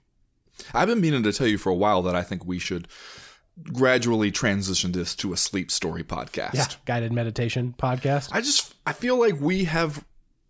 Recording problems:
high frequencies cut off; noticeable; nothing above 8 kHz

